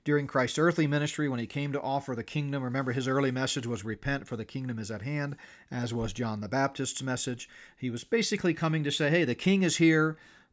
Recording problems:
high frequencies cut off; noticeable; nothing above 8 kHz

